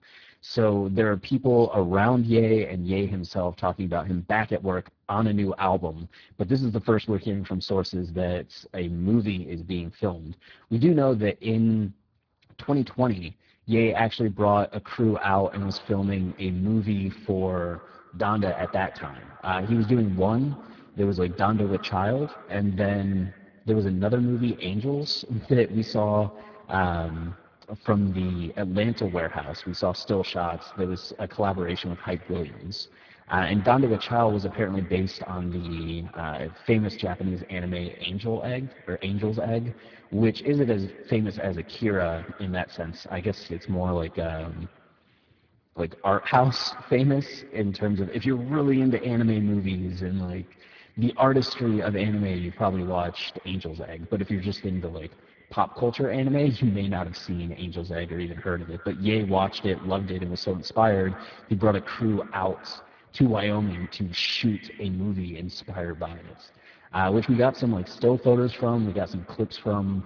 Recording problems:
garbled, watery; badly
high frequencies cut off; noticeable; nothing above 5 kHz
echo of what is said; faint; from 15 s on; 100 ms later, 20 dB below the speech

